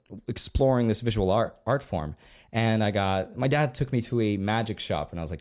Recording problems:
high frequencies cut off; severe; nothing above 4 kHz

